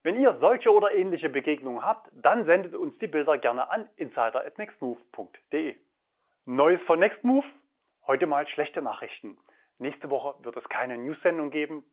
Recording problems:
phone-call audio

